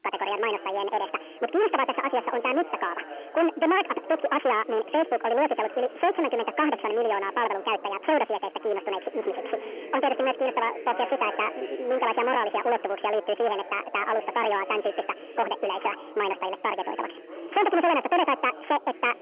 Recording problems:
distortion; heavy; 12% of the sound clipped
wrong speed and pitch; too fast and too high; 1.7 times normal speed
phone-call audio; nothing above 3 kHz
background chatter; noticeable; throughout; 4 voices, 15 dB below the speech

